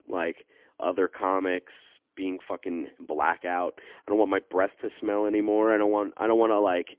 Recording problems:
phone-call audio; poor line; nothing above 3.5 kHz

